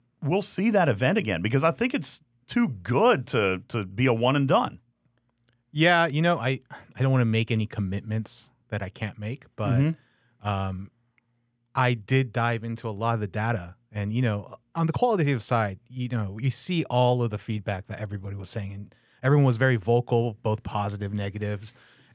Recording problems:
high frequencies cut off; severe; nothing above 4 kHz

